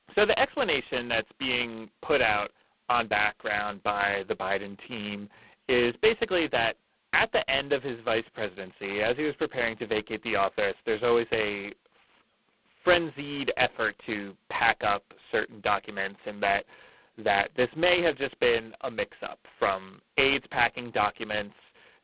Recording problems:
phone-call audio; poor line; nothing above 4 kHz

